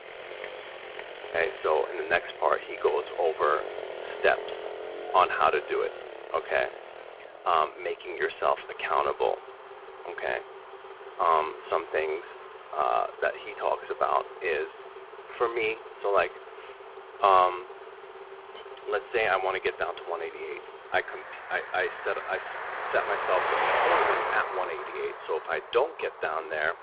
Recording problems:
phone-call audio; poor line; nothing above 4 kHz
traffic noise; loud; throughout; 8 dB below the speech

